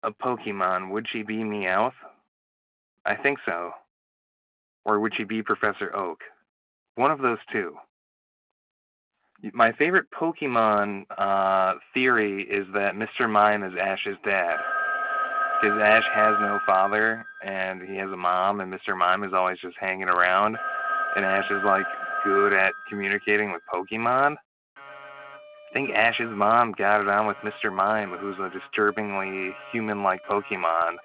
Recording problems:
phone-call audio
alarms or sirens; loud; from 12 s on; 2 dB below the speech

